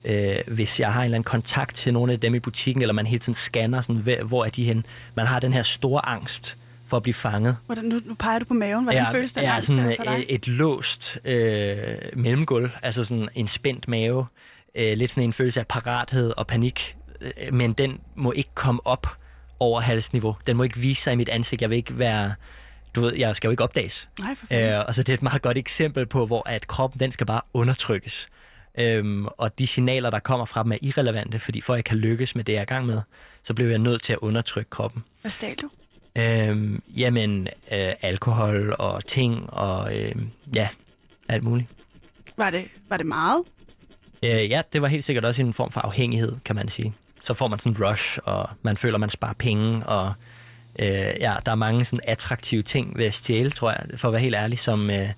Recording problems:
high frequencies cut off; severe; nothing above 4 kHz
machinery noise; faint; throughout; 25 dB below the speech

